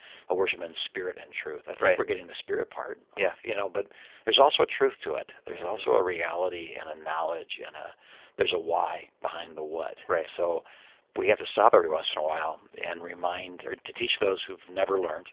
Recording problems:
phone-call audio; poor line; nothing above 3.5 kHz

